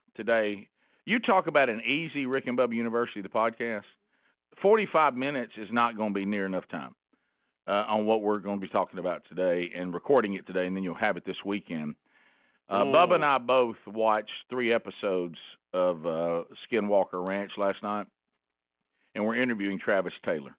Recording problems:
phone-call audio

